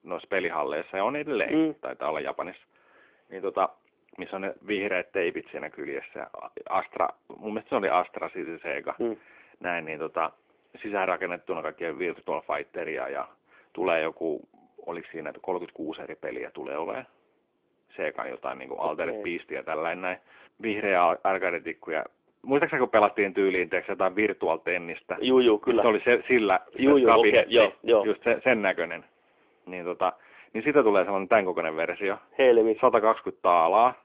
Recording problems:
phone-call audio; nothing above 3.5 kHz

